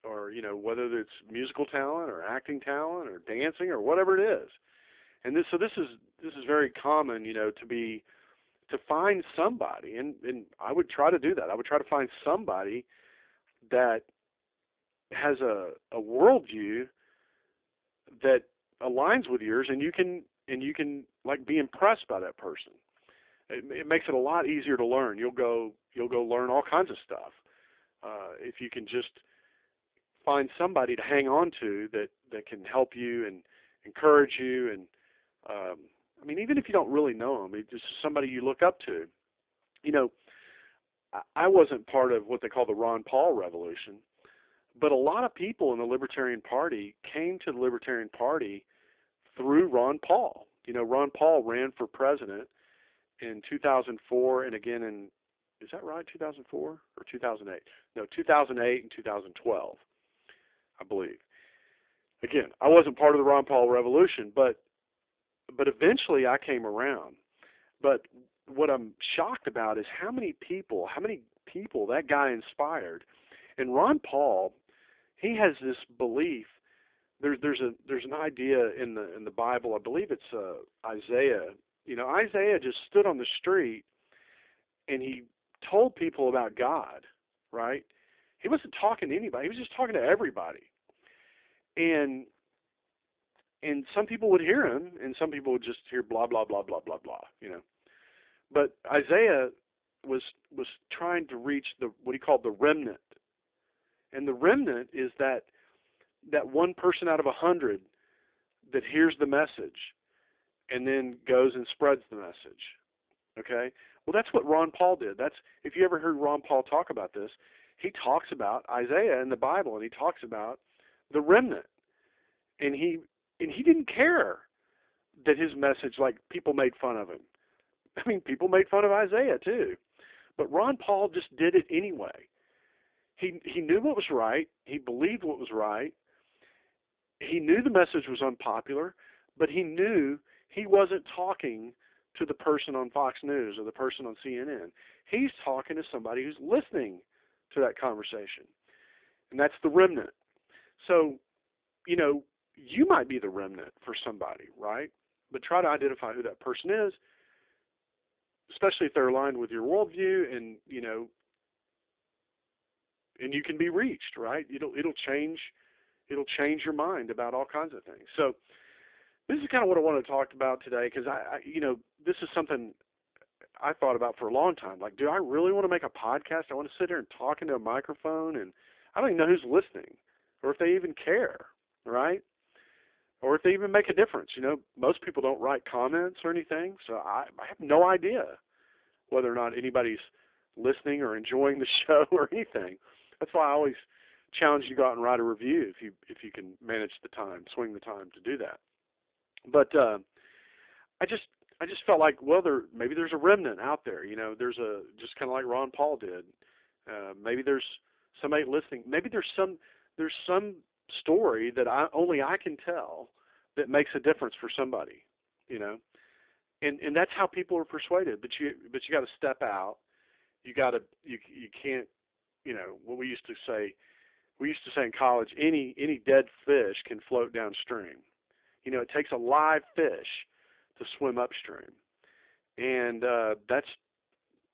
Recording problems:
phone-call audio; poor line; nothing above 3.5 kHz

